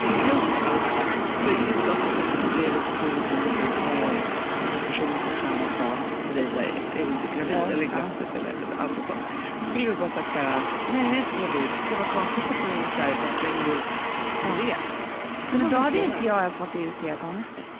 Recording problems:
phone-call audio
traffic noise; very loud; throughout; 1 dB above the speech

